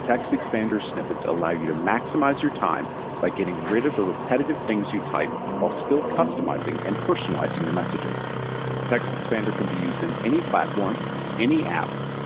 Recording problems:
phone-call audio
traffic noise; loud; throughout; 4 dB below the speech

